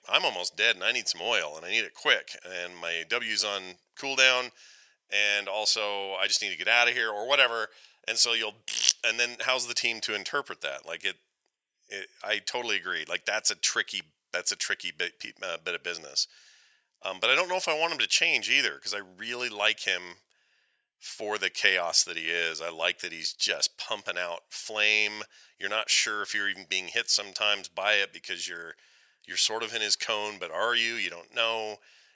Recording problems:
thin; very; fading below 850 Hz
high frequencies cut off; noticeable; nothing above 8 kHz

